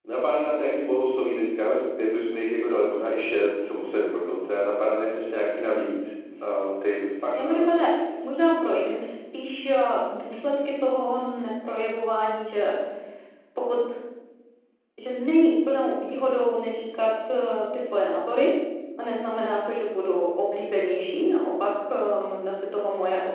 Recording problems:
room echo; strong; dies away in 1.4 s
off-mic speech; far
phone-call audio

